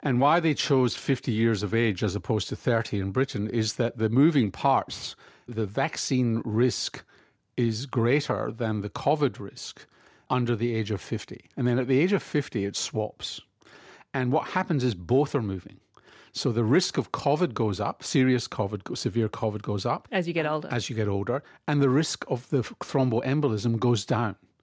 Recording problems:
high frequencies cut off; noticeable; nothing above 8 kHz

